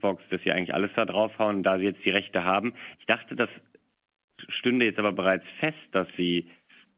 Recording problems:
phone-call audio; nothing above 3.5 kHz

